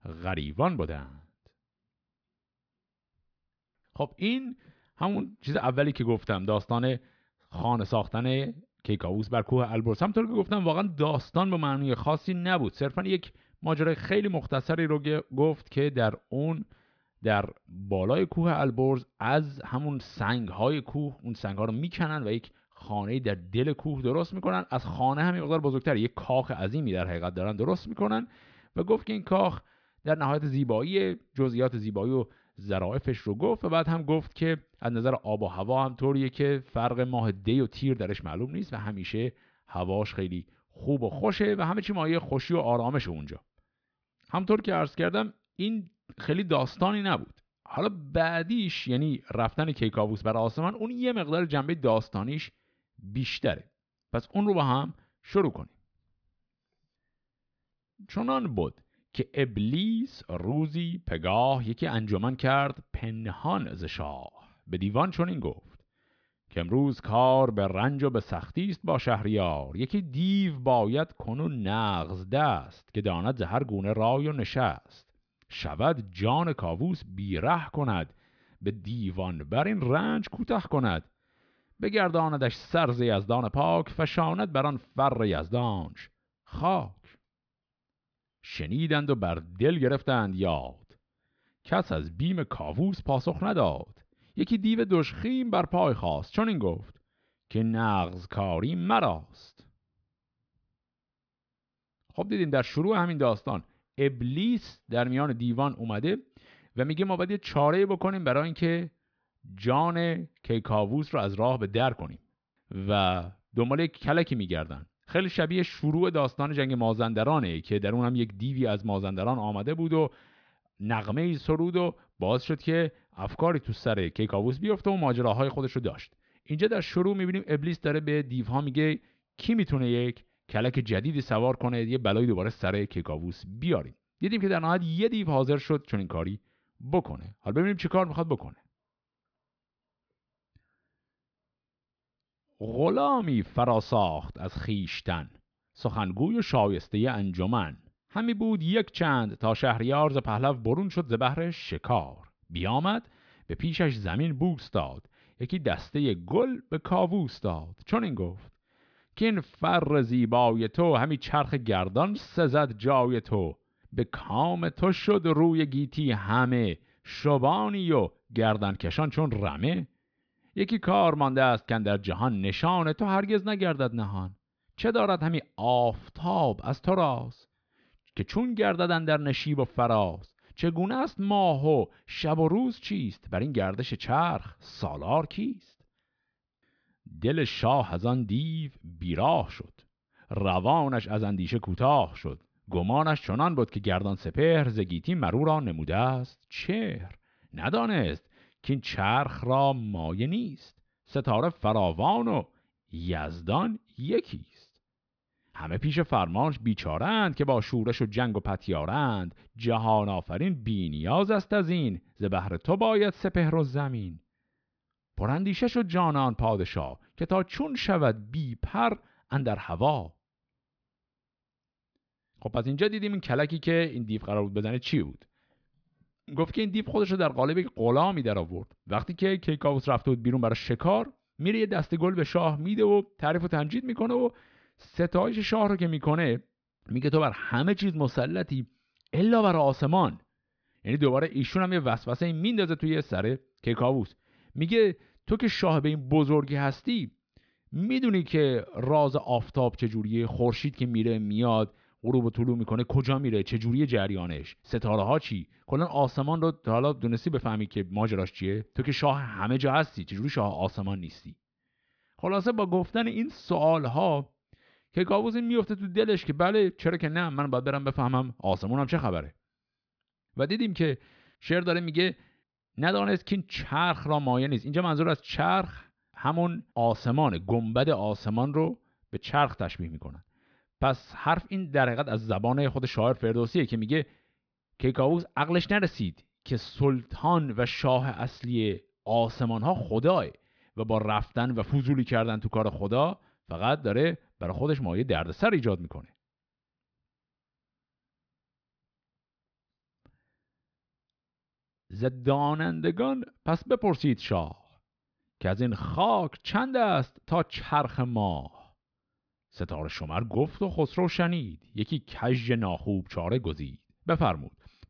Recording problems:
high frequencies cut off; noticeable; nothing above 5.5 kHz

